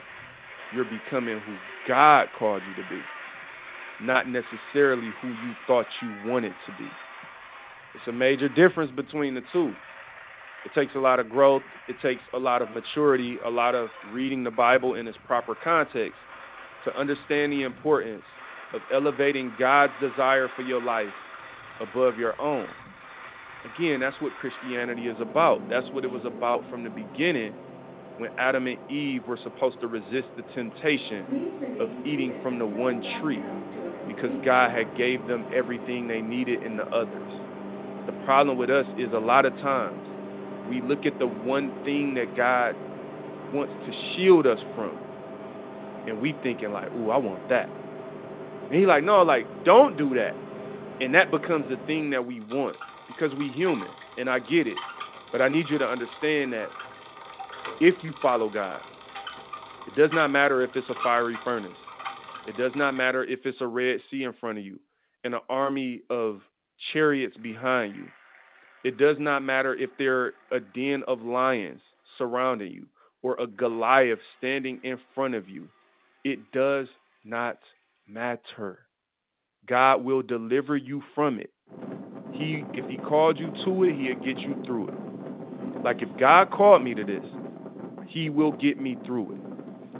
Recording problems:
phone-call audio; nothing above 3.5 kHz
traffic noise; noticeable; throughout; 15 dB below the speech

